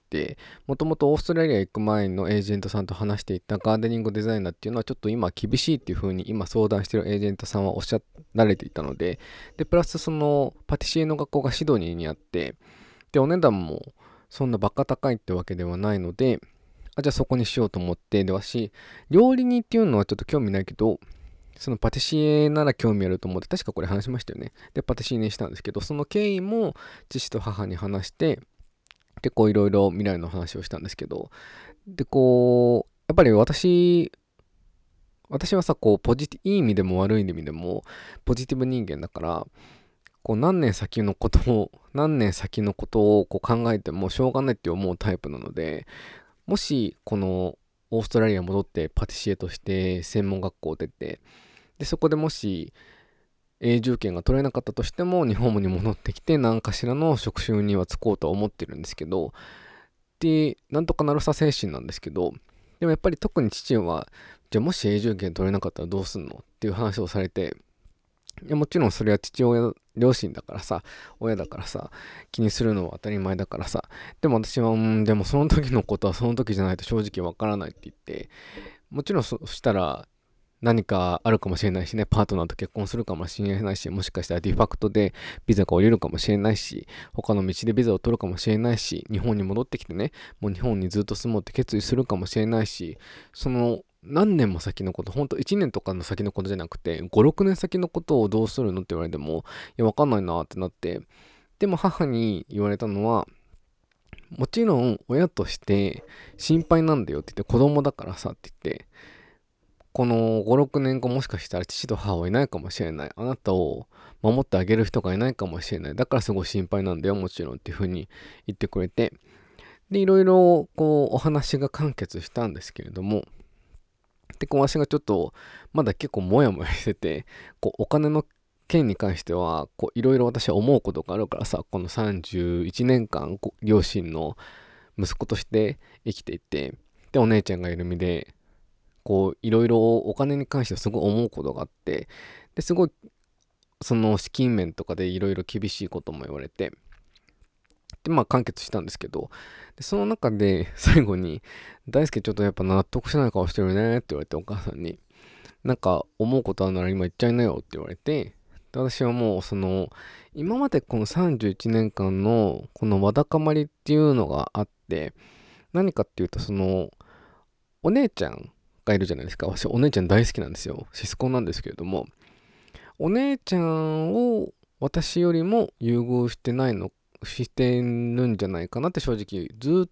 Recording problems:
high frequencies cut off; noticeable; nothing above 8 kHz

